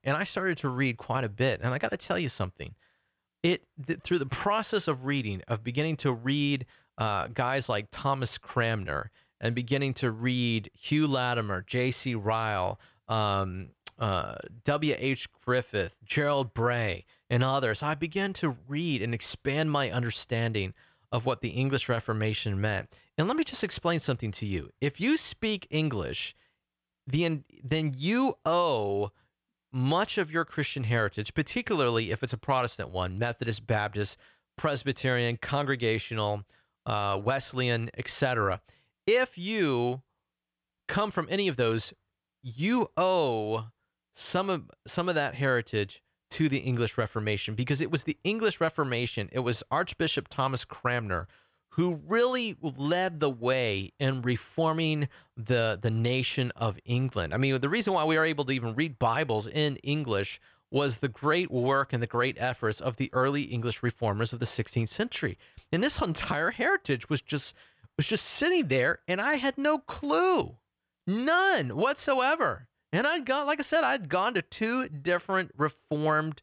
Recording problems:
high frequencies cut off; severe; nothing above 4 kHz

